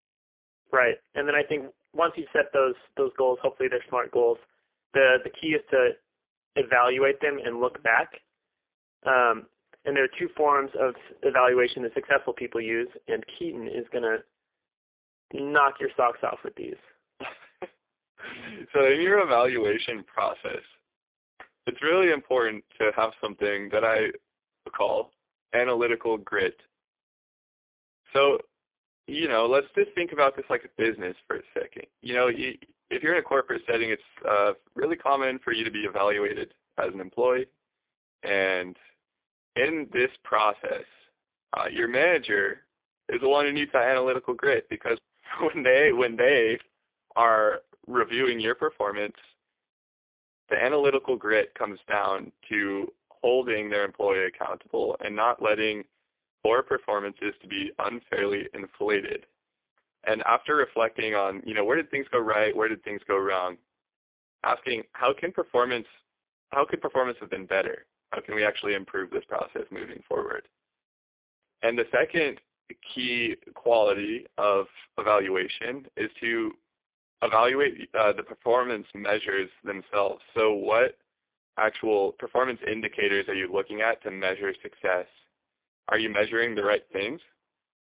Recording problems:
phone-call audio; poor line

